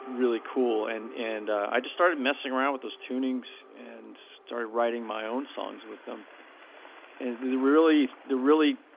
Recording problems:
phone-call audio; nothing above 3.5 kHz
traffic noise; faint; throughout; 20 dB below the speech

